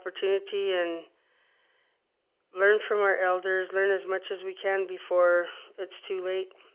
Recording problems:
phone-call audio

